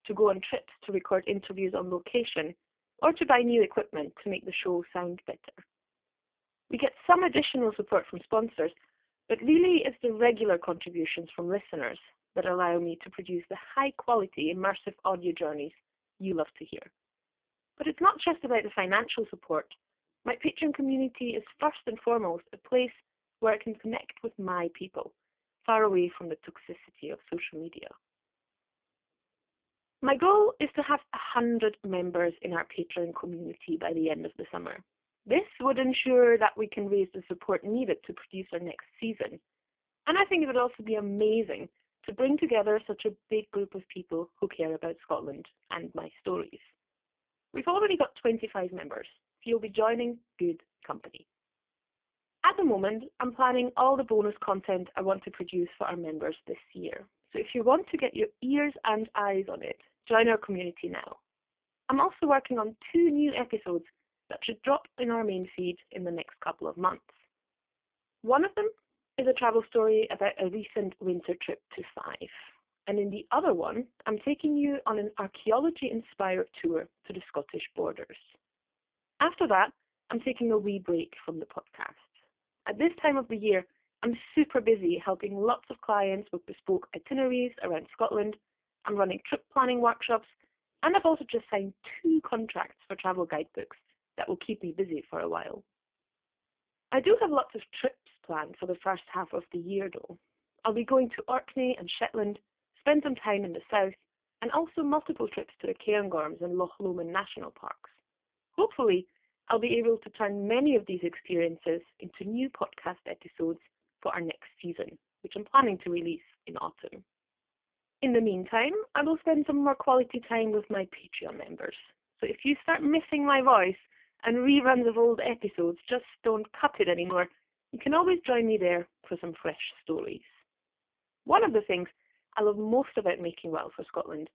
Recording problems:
phone-call audio; poor line

